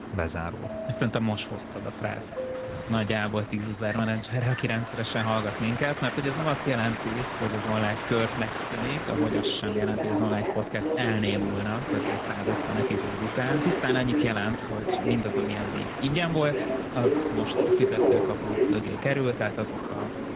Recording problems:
garbled, watery; badly
high frequencies cut off; severe; nothing above 4 kHz
train or aircraft noise; loud; throughout; 1 dB below the speech

